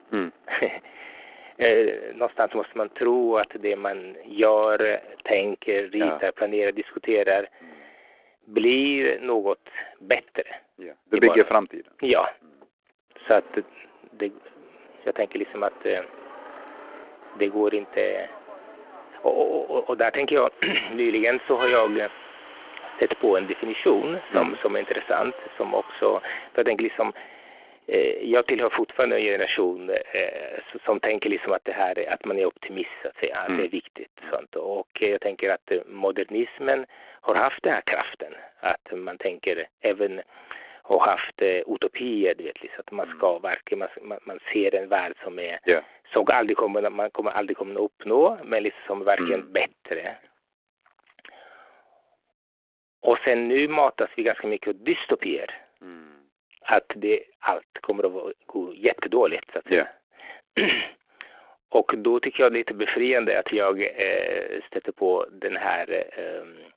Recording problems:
phone-call audio
traffic noise; noticeable; until 29 s; 15 dB below the speech

